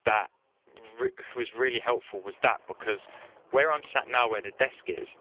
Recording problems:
phone-call audio; poor line; nothing above 3 kHz
traffic noise; faint; throughout; 25 dB below the speech

